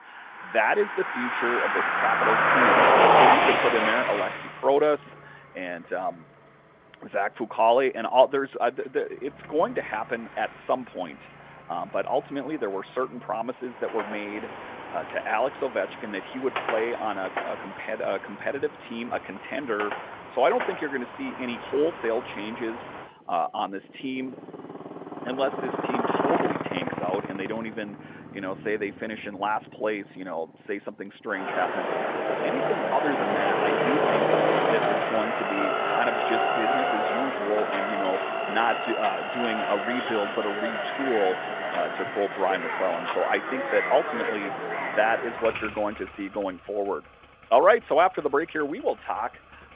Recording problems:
phone-call audio; nothing above 3.5 kHz
traffic noise; very loud; throughout; 2 dB above the speech

